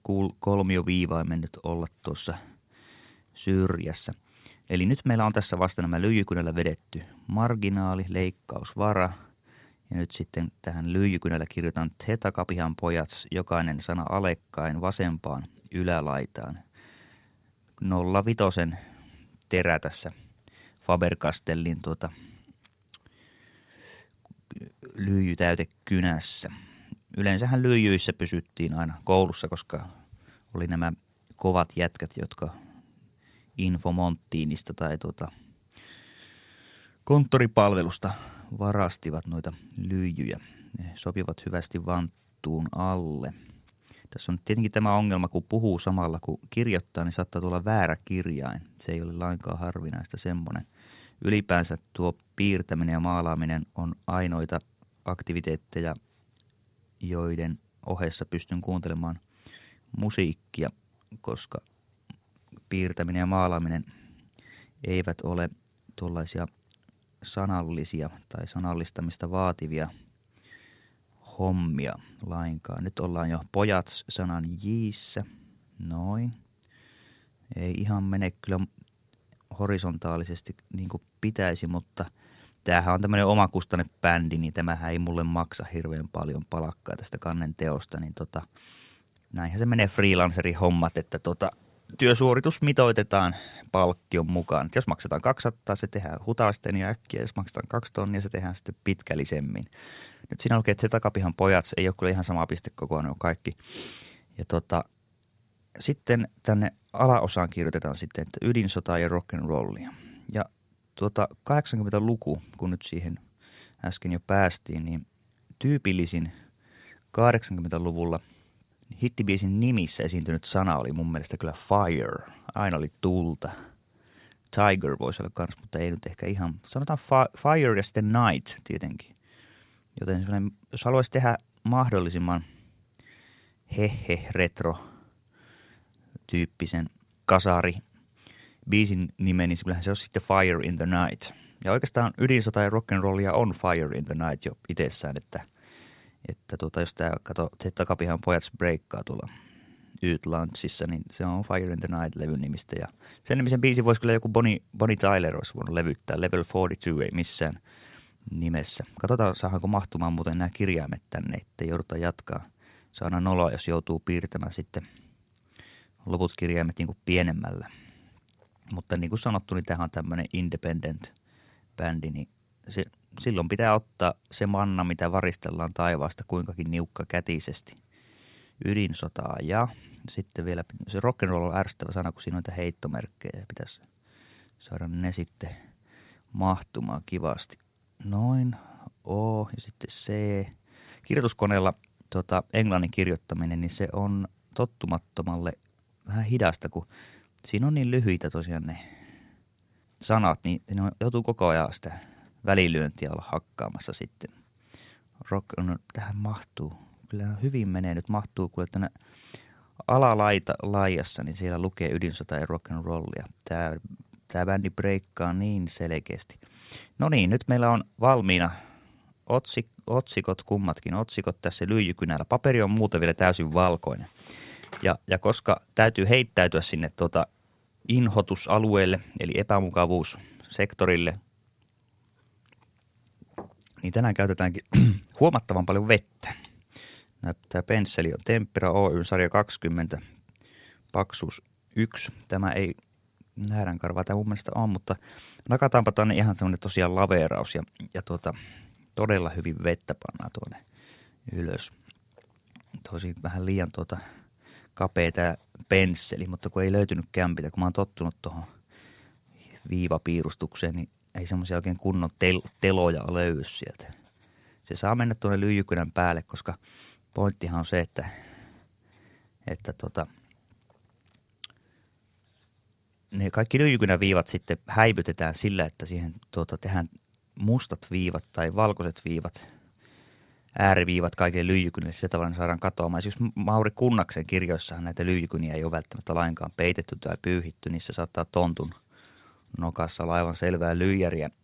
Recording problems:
high frequencies cut off; severe; nothing above 4 kHz

